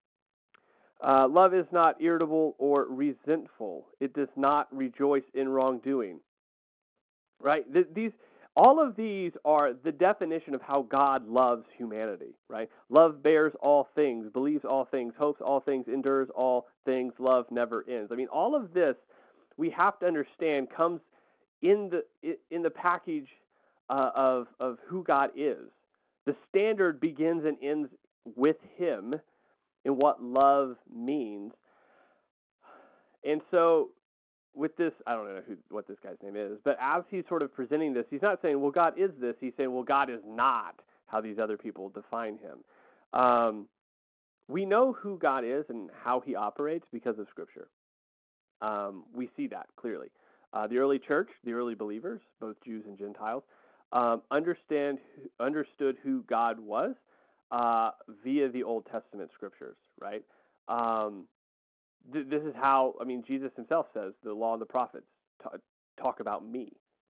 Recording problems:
phone-call audio; nothing above 4 kHz
muffled; very slightly; fading above 2 kHz

